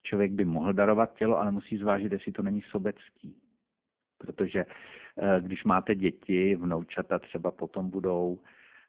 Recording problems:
phone-call audio; poor line

